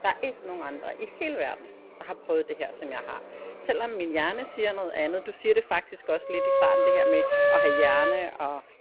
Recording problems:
phone-call audio; poor line; nothing above 4 kHz
muffled; very slightly; fading above 3 kHz
background music; very loud; from 6.5 s on; 7 dB above the speech
chatter from many people; noticeable; throughout; 20 dB below the speech
traffic noise; faint; throughout; 20 dB below the speech

